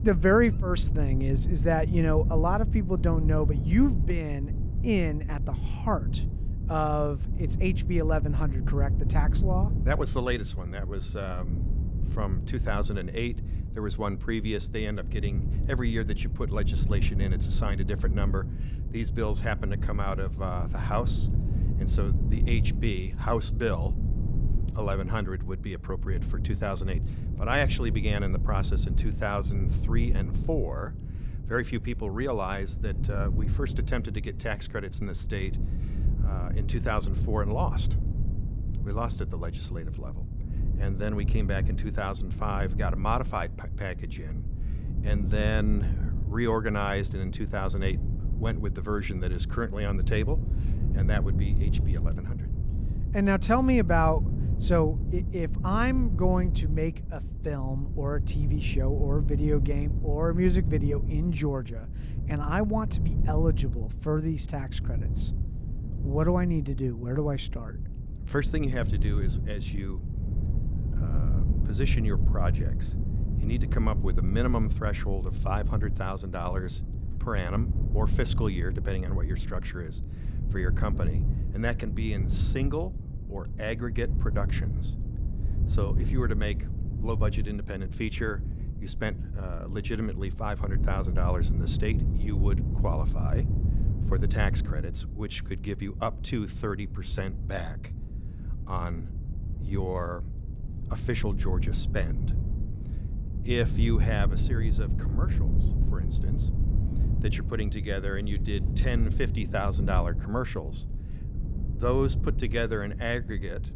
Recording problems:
high frequencies cut off; severe; nothing above 4 kHz
wind noise on the microphone; occasional gusts; 10 dB below the speech

